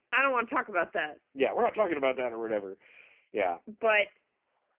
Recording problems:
phone-call audio; poor line; nothing above 3 kHz

